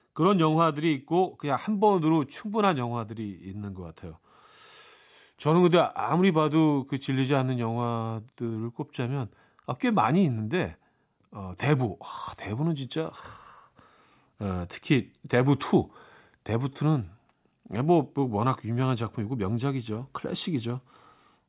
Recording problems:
high frequencies cut off; severe; nothing above 4 kHz

